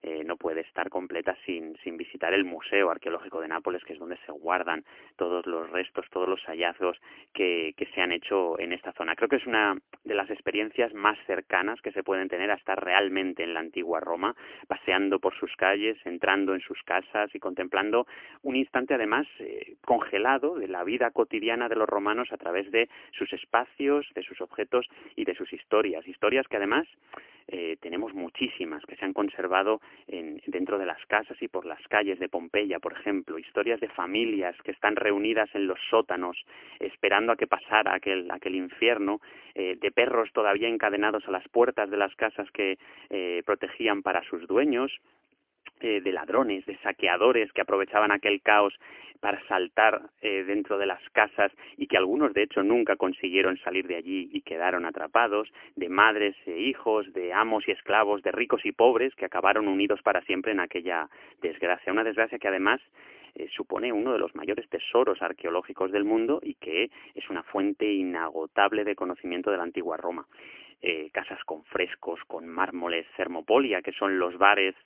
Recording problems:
phone-call audio; poor line; nothing above 3 kHz

